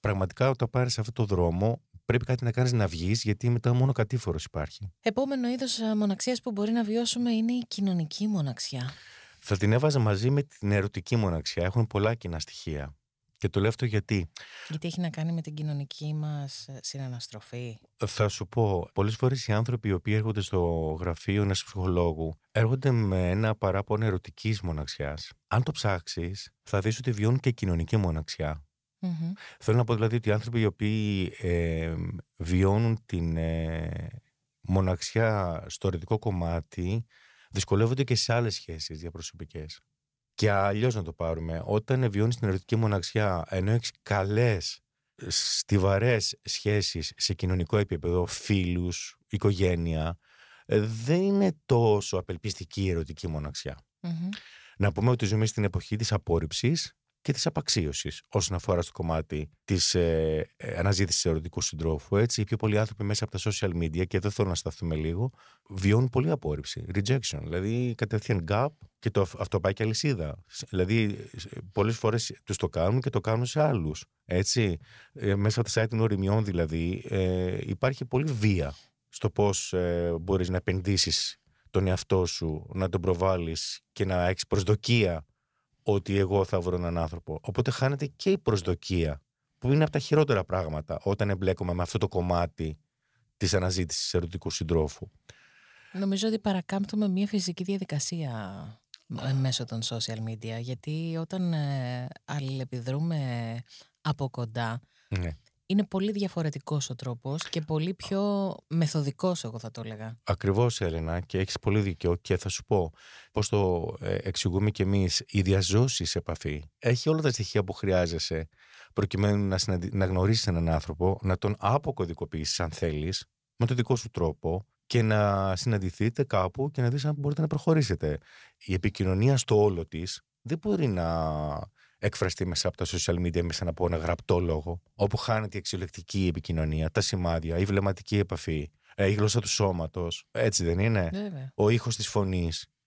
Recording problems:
high frequencies cut off; noticeable; nothing above 8 kHz

